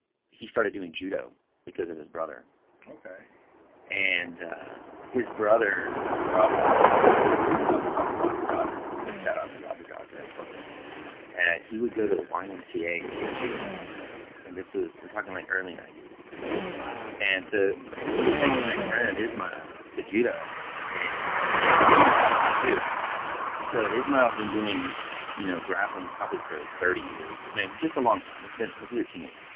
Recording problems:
phone-call audio; poor line; nothing above 3 kHz
traffic noise; very loud; throughout; 3 dB above the speech

